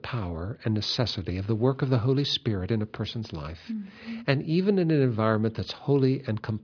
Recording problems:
high frequencies cut off; noticeable; nothing above 5.5 kHz

